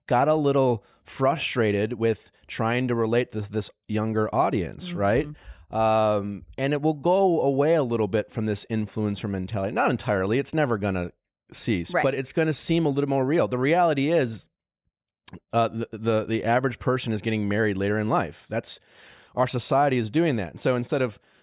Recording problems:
high frequencies cut off; severe; nothing above 4 kHz

